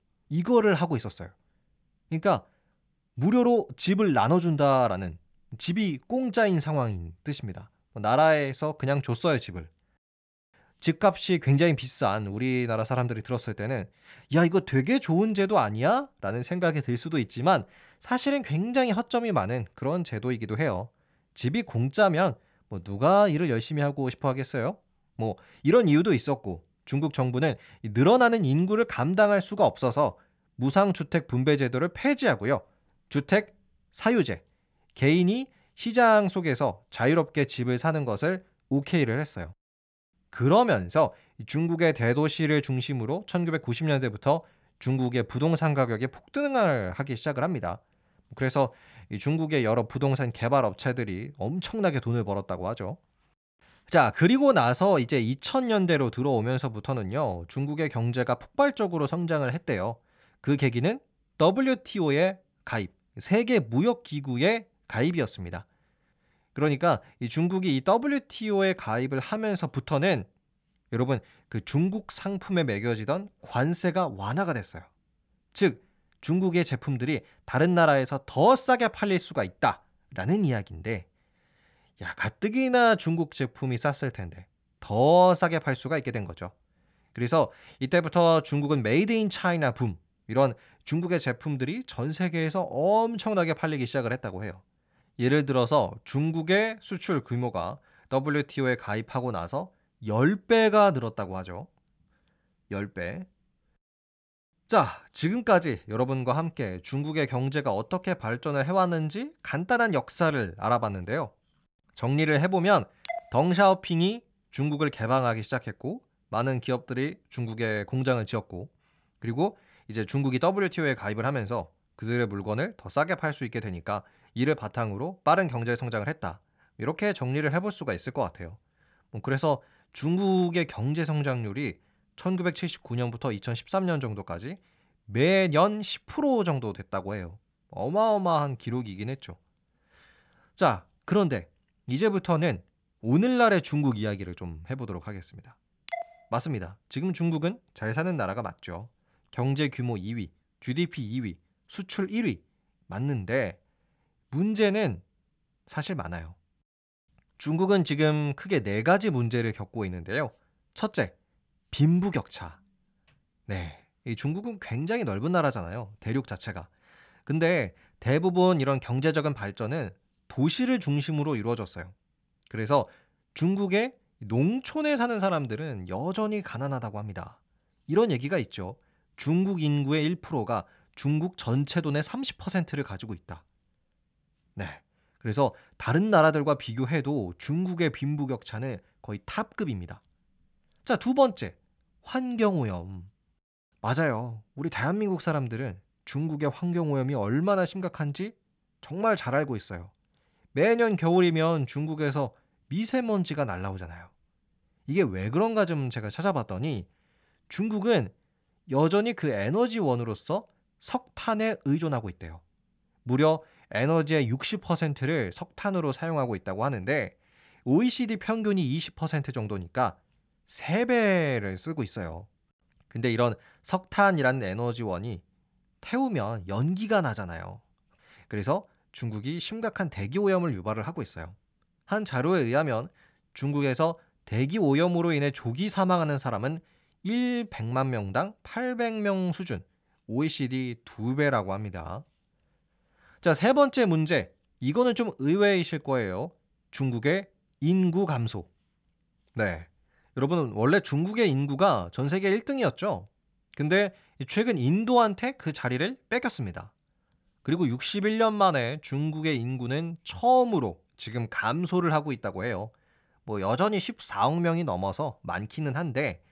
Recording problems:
high frequencies cut off; severe; nothing above 4 kHz

